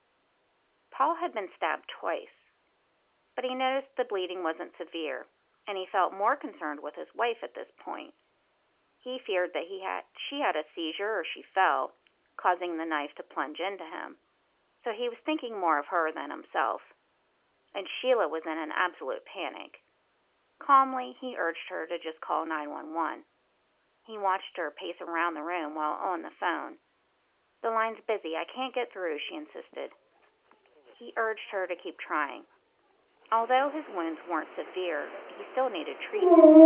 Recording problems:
phone-call audio; nothing above 3 kHz
animal sounds; very loud; from 29 s on; 6 dB above the speech

